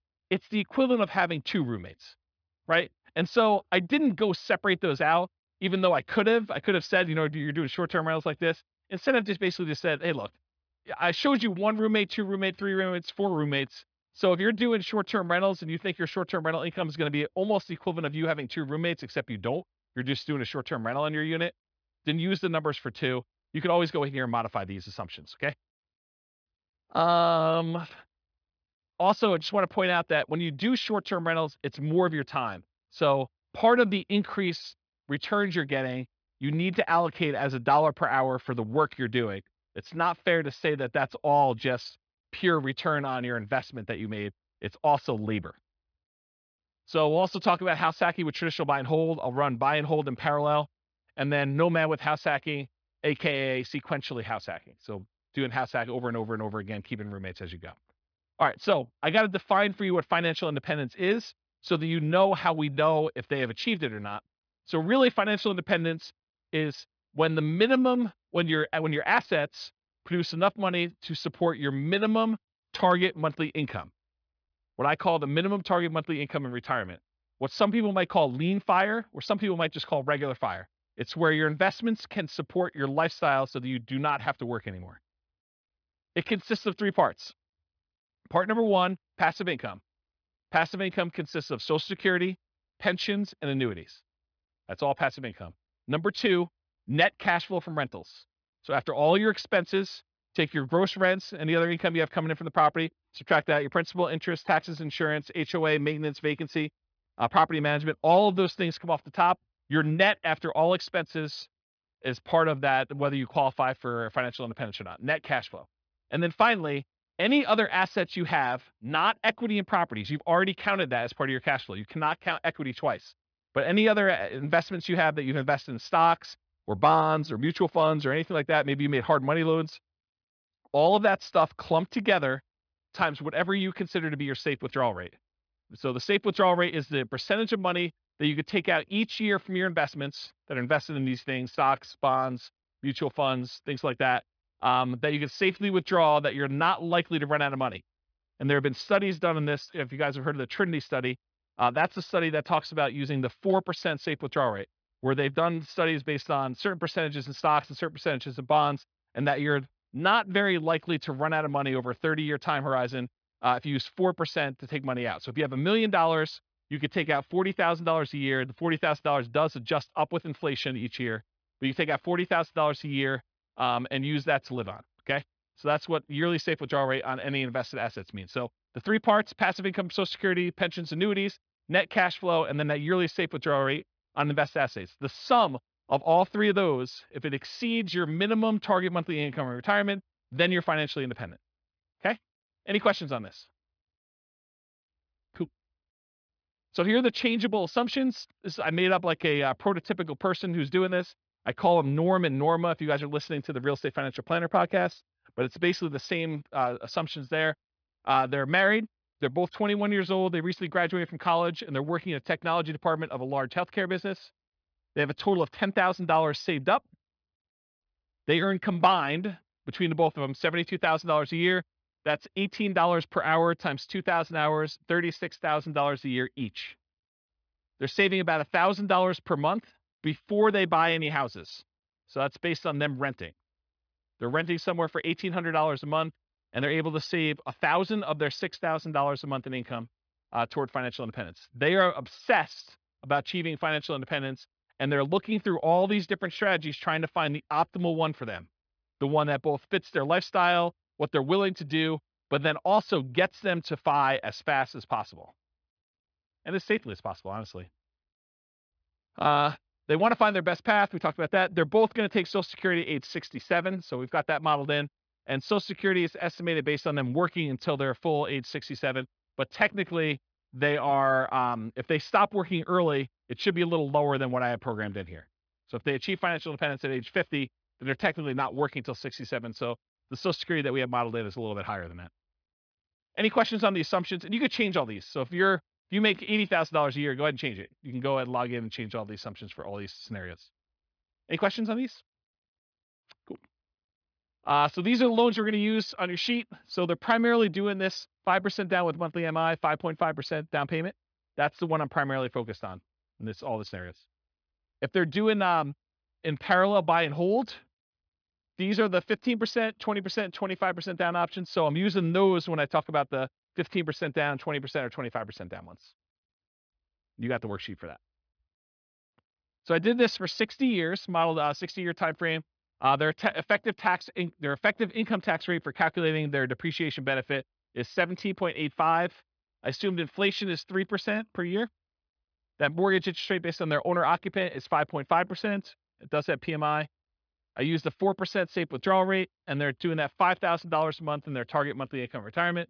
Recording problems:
high frequencies cut off; noticeable; nothing above 5.5 kHz

